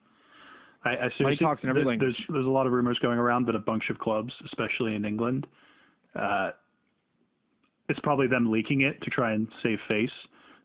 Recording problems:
phone-call audio

